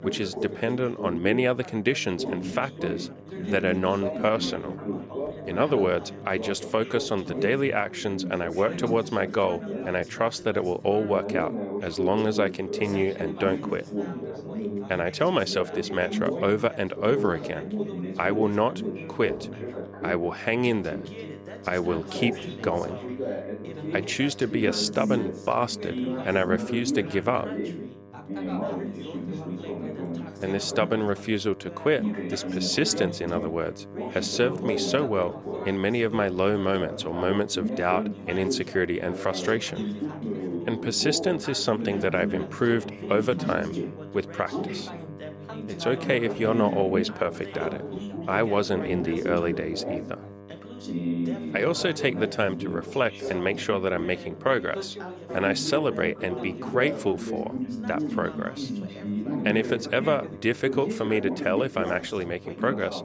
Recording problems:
high frequencies cut off; noticeable; nothing above 8 kHz
background chatter; loud; throughout; 3 voices, 6 dB below the speech
electrical hum; faint; throughout; 50 Hz, 20 dB below the speech

